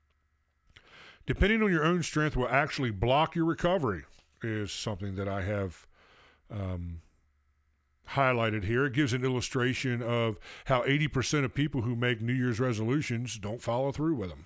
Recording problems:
high frequencies cut off; noticeable; nothing above 8 kHz

